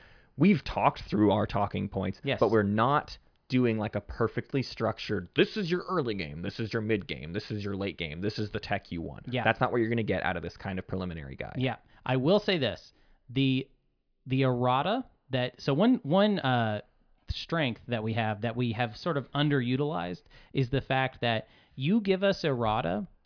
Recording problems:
high frequencies cut off; noticeable; nothing above 5.5 kHz

